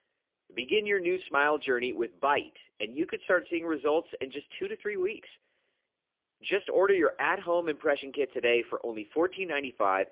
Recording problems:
phone-call audio; poor line; nothing above 3.5 kHz

